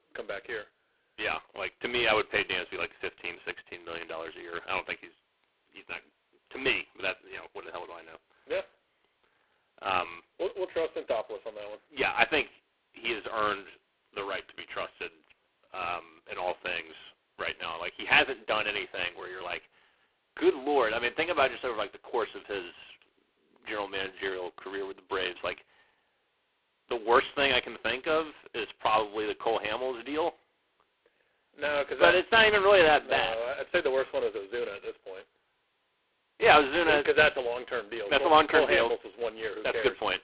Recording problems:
phone-call audio; poor line; nothing above 4 kHz

